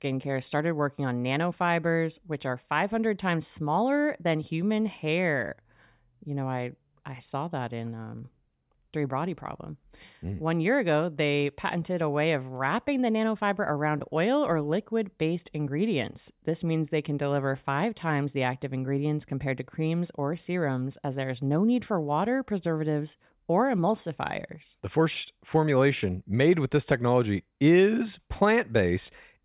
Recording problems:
high frequencies cut off; severe; nothing above 4 kHz

